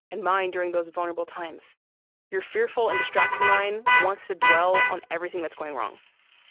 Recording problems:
phone-call audio
traffic noise; very loud; from 3 s on; 5 dB above the speech

